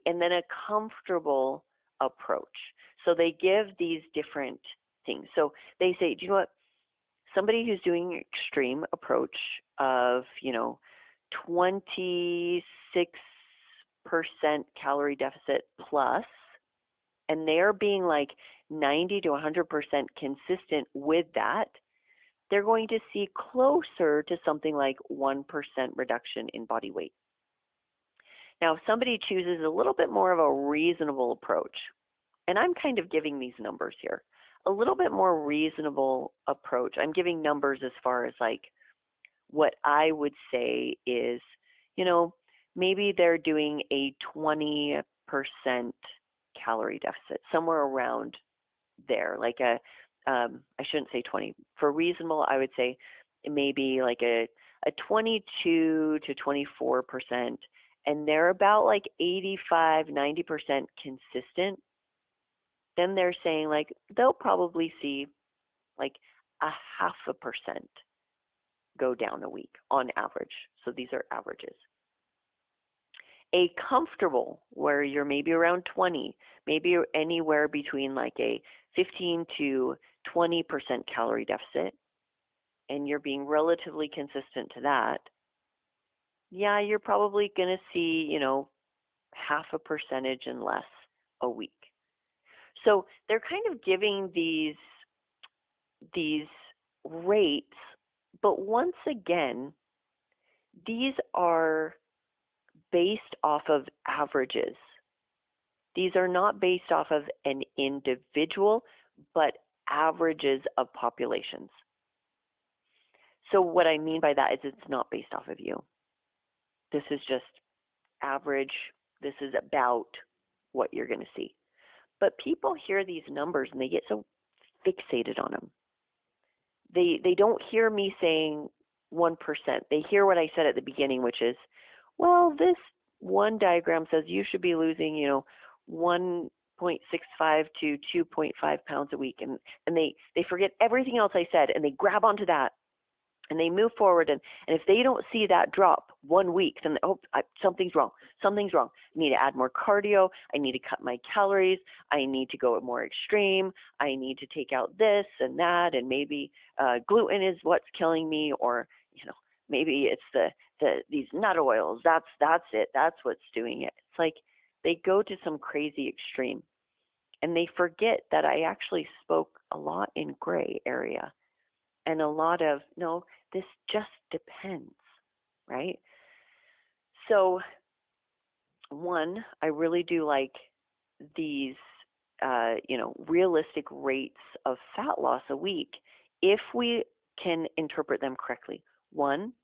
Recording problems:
phone-call audio; nothing above 3.5 kHz

